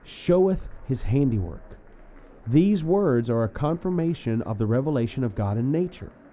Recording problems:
high frequencies cut off; severe; nothing above 4 kHz
muffled; very slightly; fading above 1.5 kHz
murmuring crowd; faint; throughout; 30 dB below the speech

